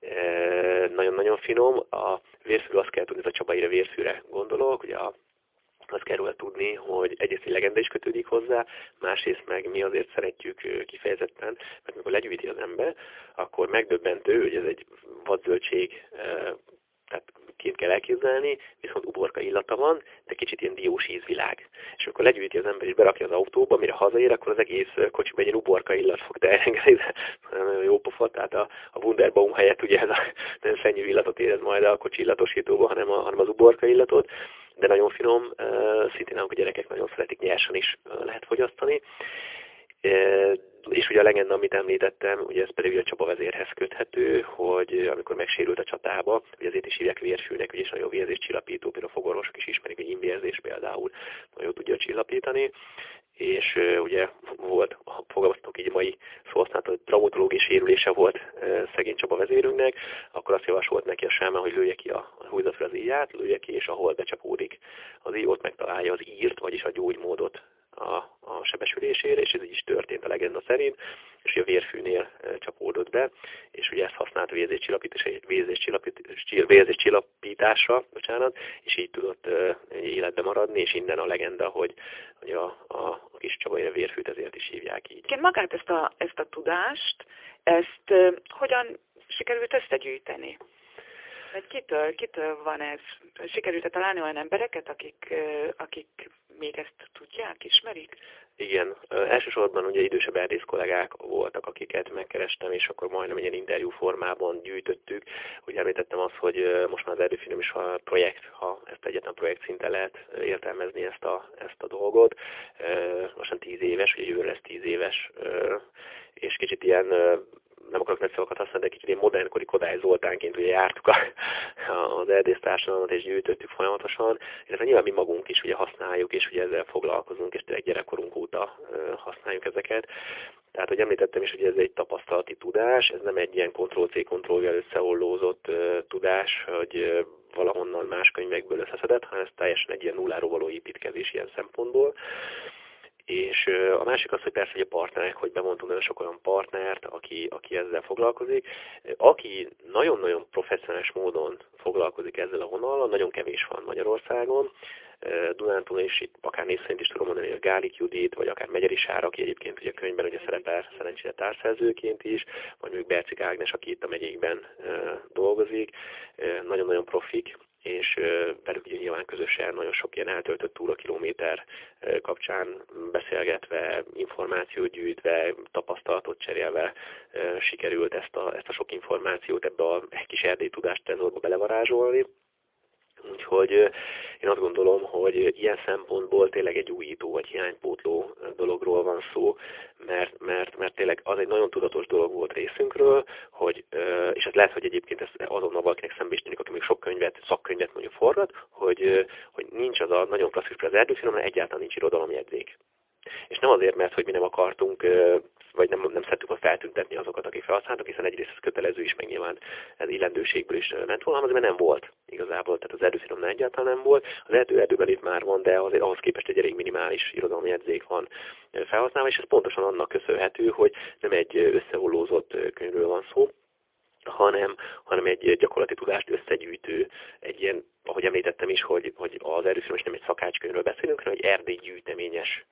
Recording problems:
phone-call audio; poor line; nothing above 3.5 kHz

